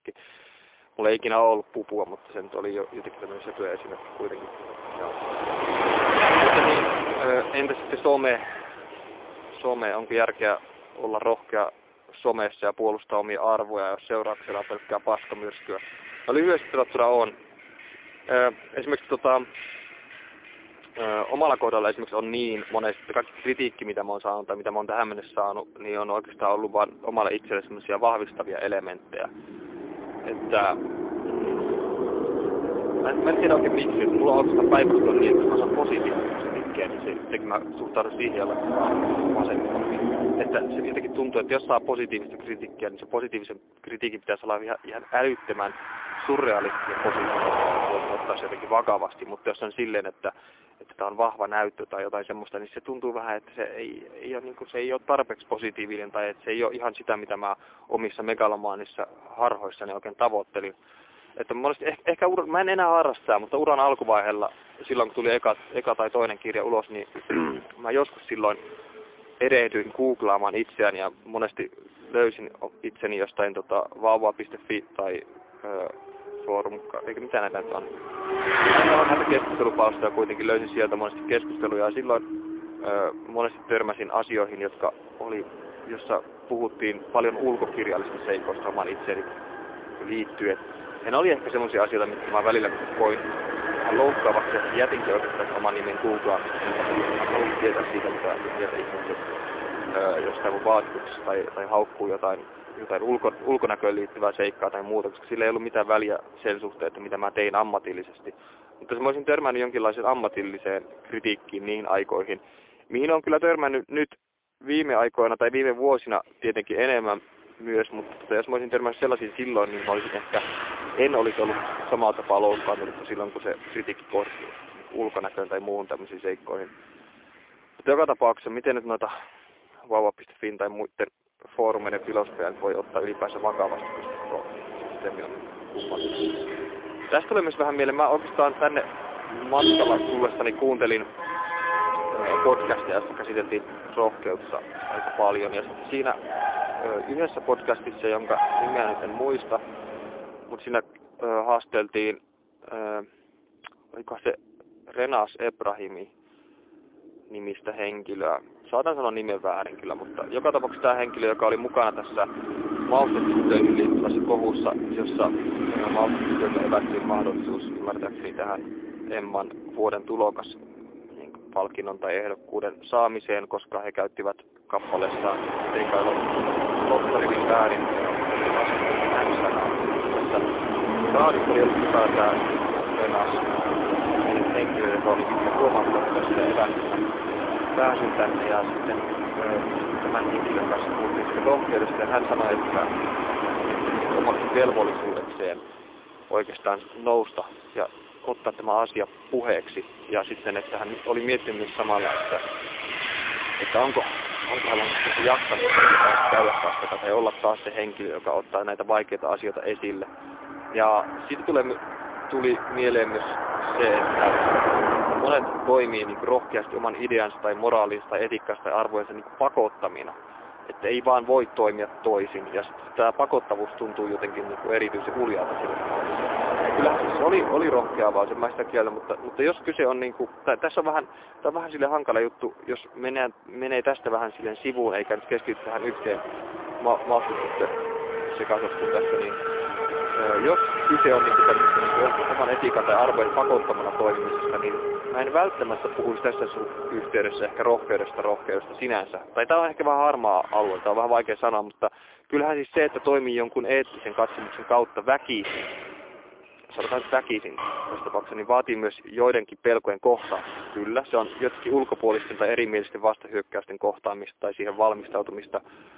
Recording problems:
phone-call audio; poor line
traffic noise; loud; throughout; 1 dB below the speech

